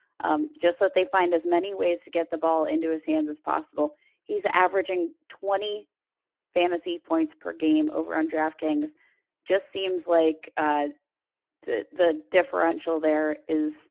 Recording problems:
phone-call audio

